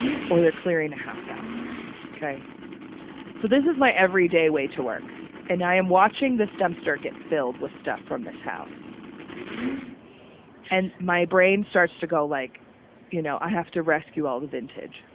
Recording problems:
phone-call audio
traffic noise; noticeable; throughout; 15 dB below the speech

